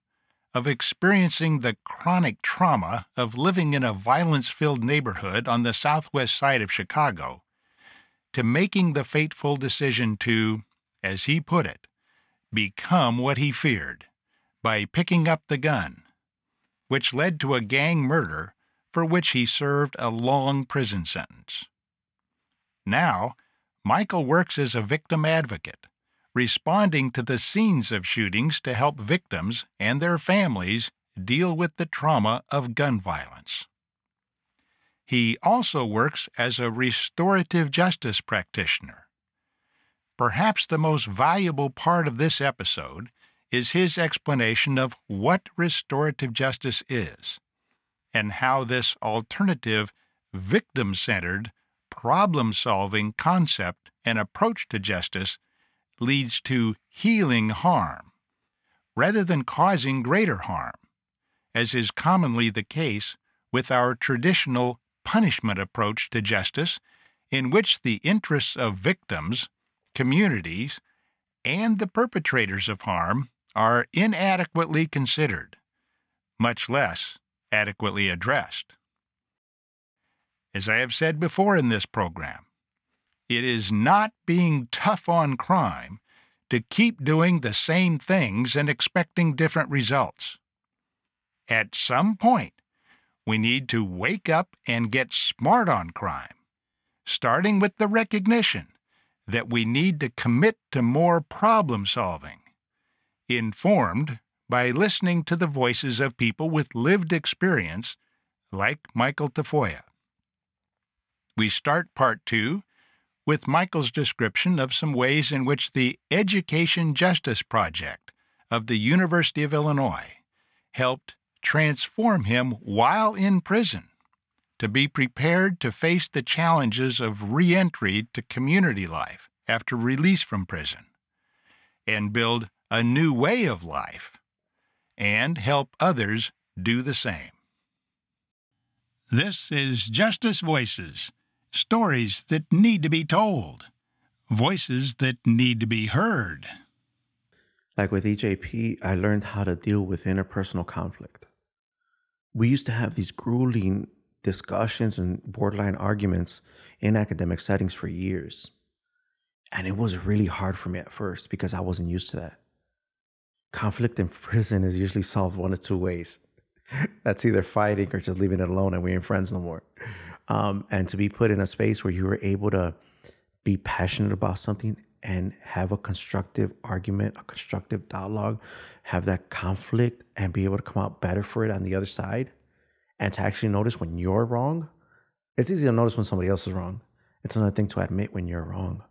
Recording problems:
high frequencies cut off; severe; nothing above 4 kHz

